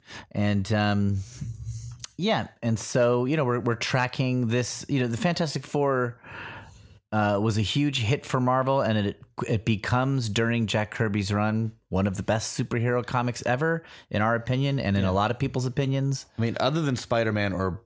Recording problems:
high frequencies cut off; noticeable; nothing above 8 kHz

